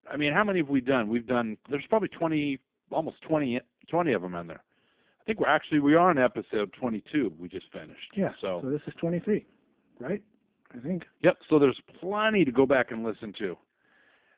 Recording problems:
phone-call audio; poor line

